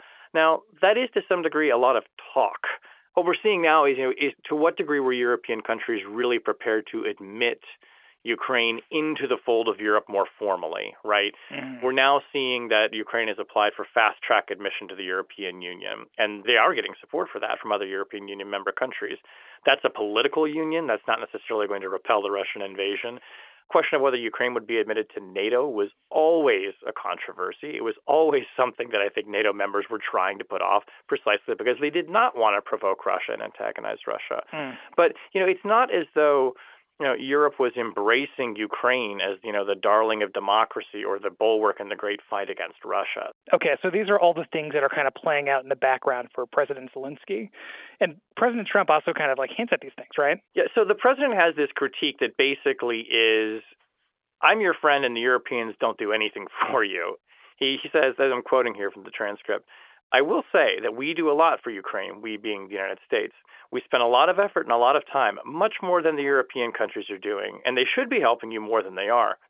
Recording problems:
phone-call audio; nothing above 3.5 kHz

